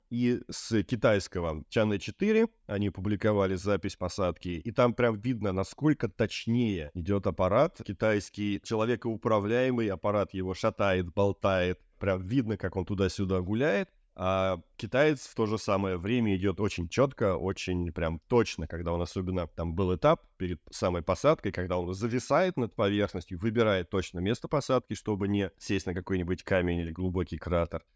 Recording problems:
high frequencies cut off; noticeable; nothing above 8 kHz

